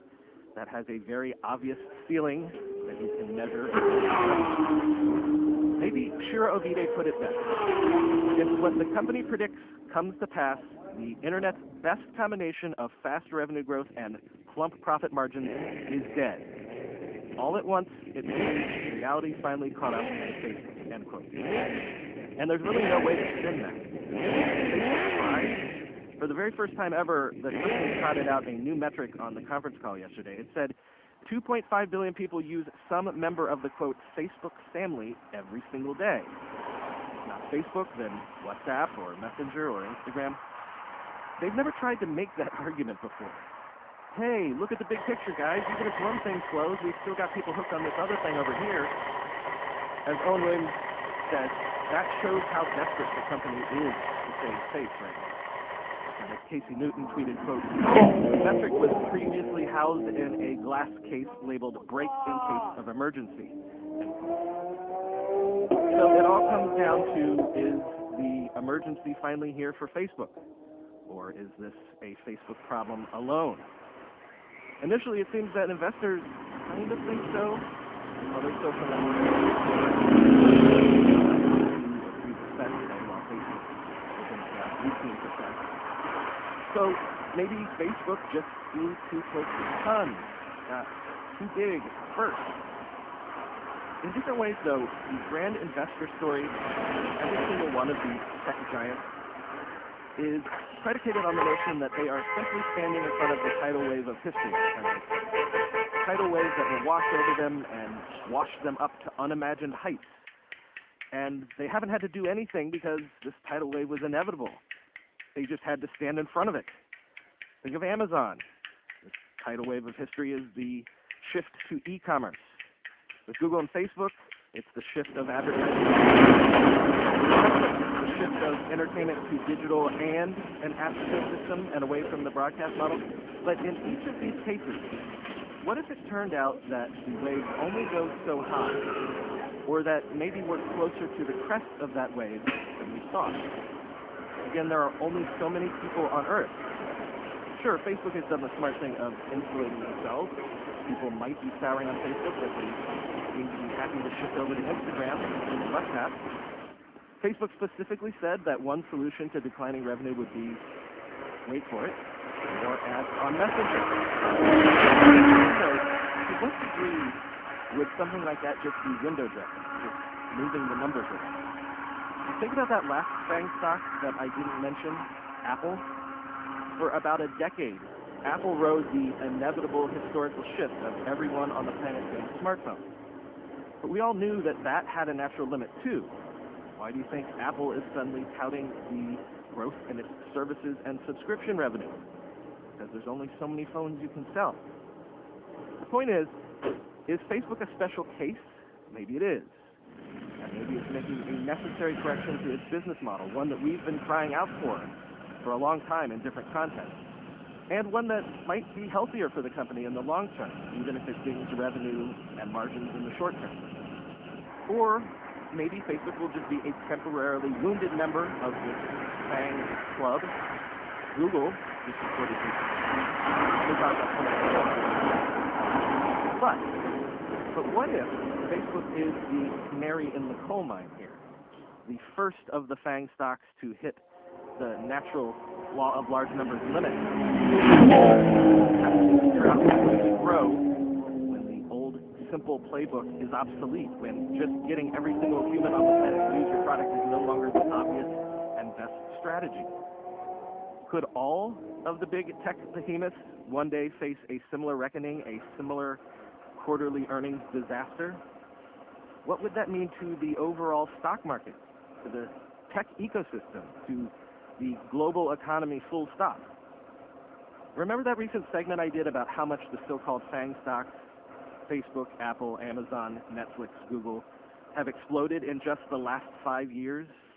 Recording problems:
phone-call audio
traffic noise; very loud; throughout; 5 dB above the speech

